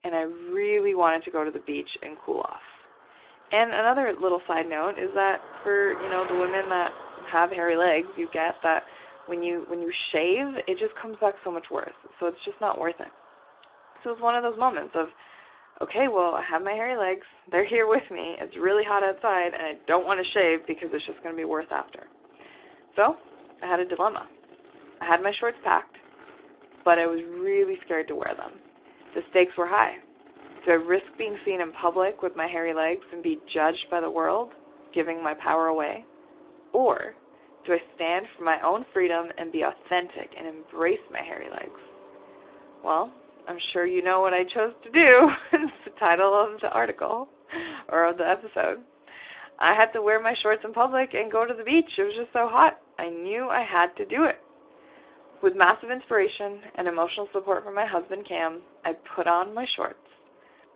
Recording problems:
phone-call audio; nothing above 3.5 kHz
traffic noise; faint; throughout; 25 dB below the speech

